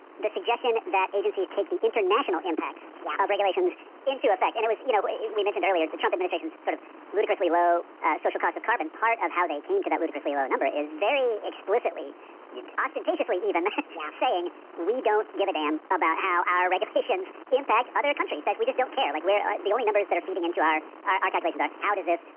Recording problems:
wrong speed and pitch; too fast and too high; 1.6 times normal speed
phone-call audio
wind noise on the microphone; occasional gusts; 20 dB below the speech

